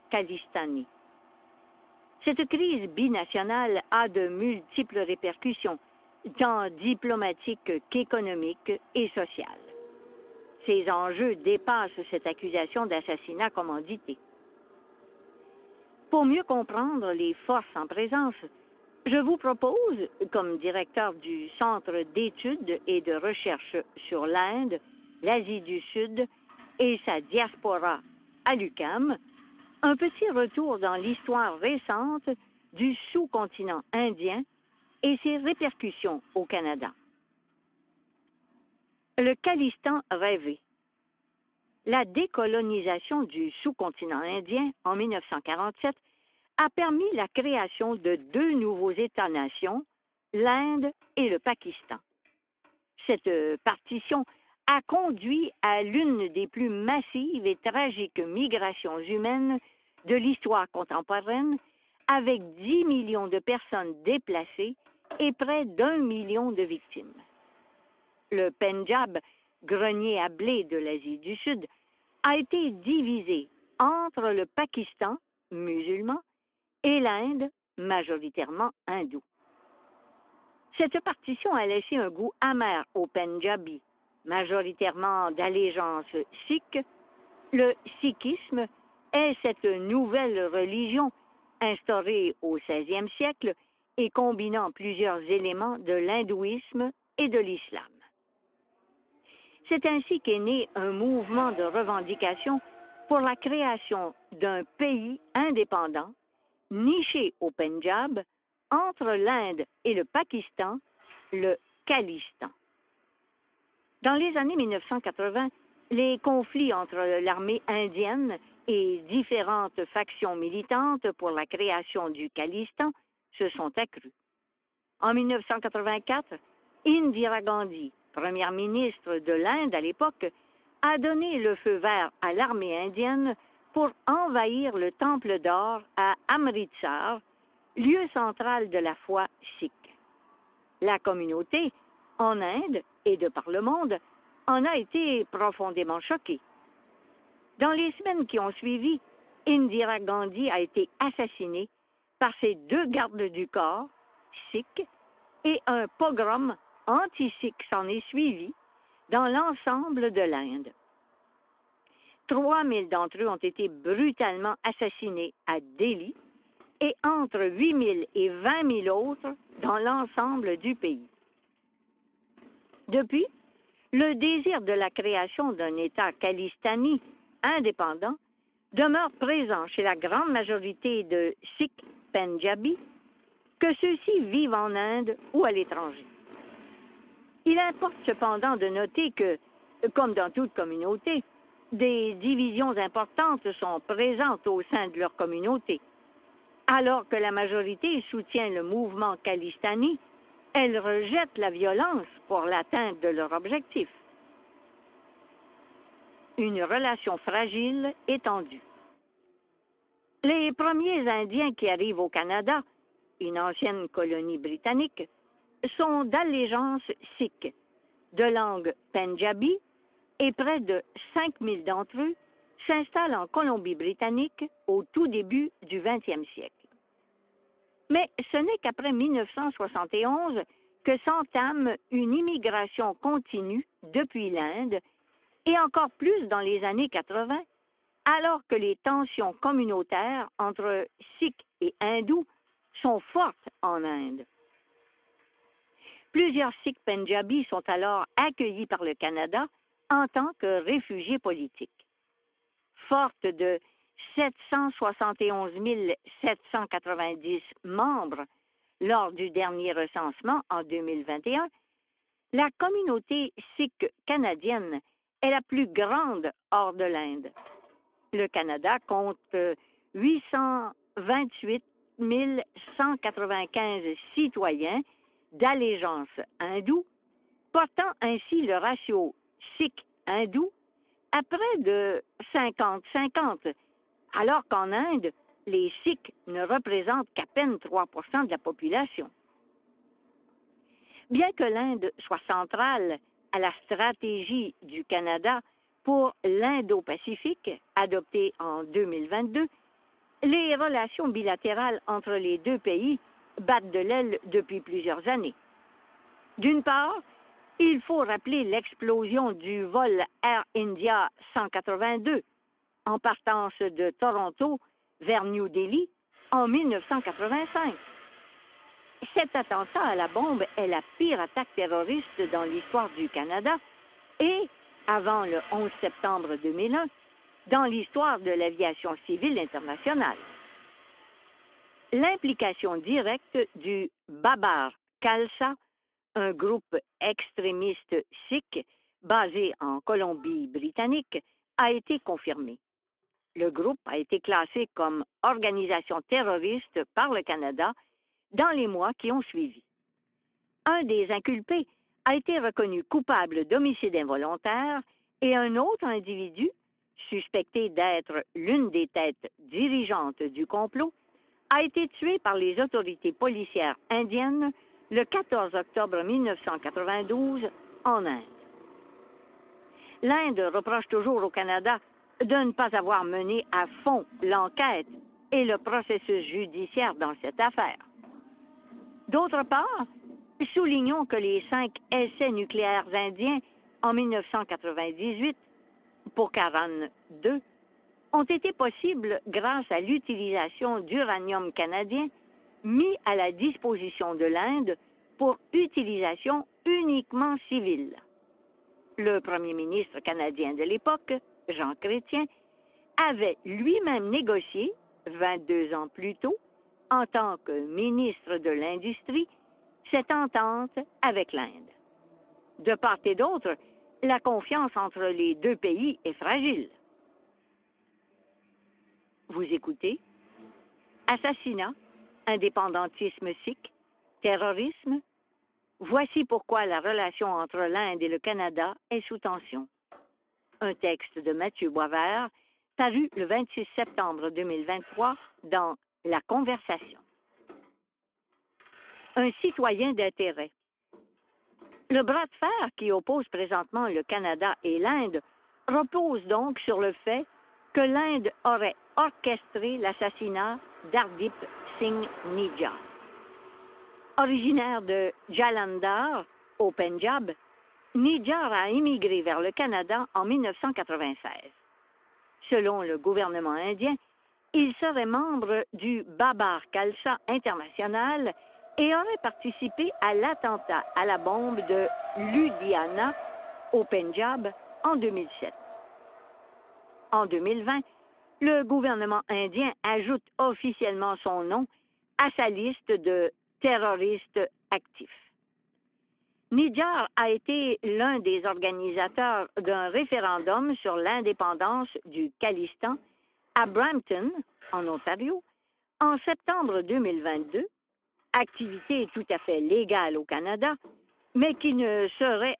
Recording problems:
phone-call audio
traffic noise; faint; throughout; 25 dB below the speech

